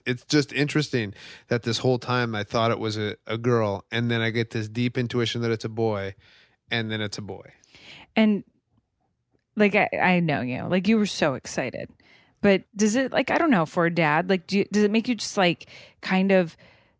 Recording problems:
high frequencies cut off; noticeable; nothing above 8 kHz

